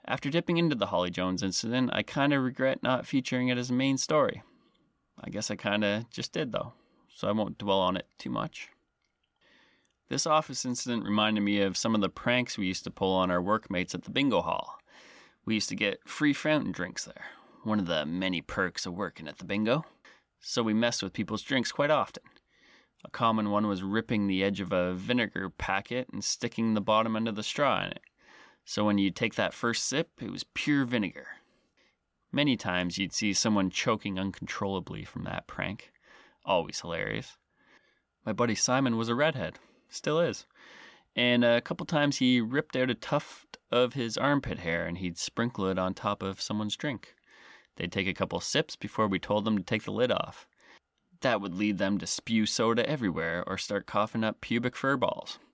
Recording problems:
high frequencies cut off; noticeable; nothing above 8 kHz

